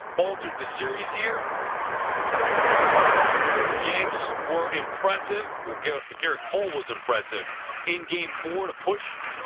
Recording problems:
phone-call audio; poor line; nothing above 3.5 kHz
traffic noise; very loud; throughout; 3 dB above the speech

